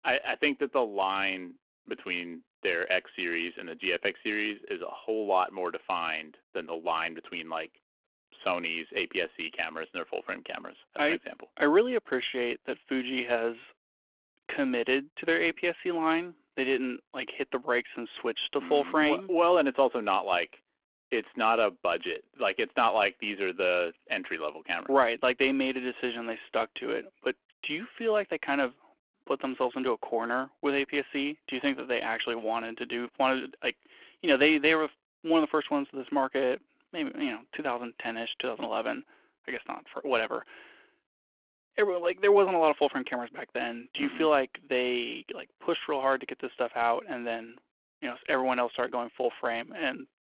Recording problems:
phone-call audio

